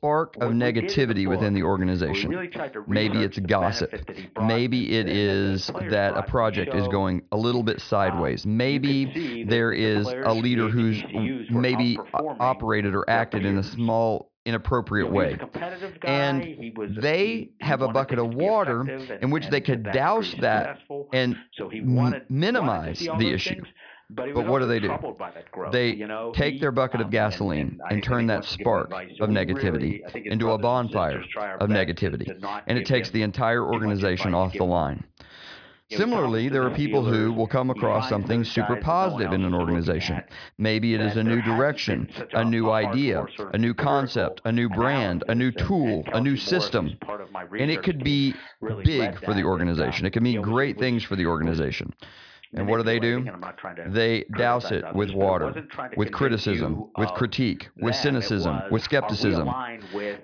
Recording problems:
high frequencies cut off; noticeable; nothing above 5.5 kHz
voice in the background; loud; throughout; 10 dB below the speech

